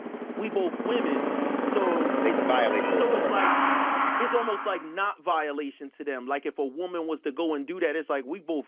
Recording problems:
phone-call audio; nothing above 3.5 kHz
traffic noise; very loud; until 4.5 s; 3 dB above the speech

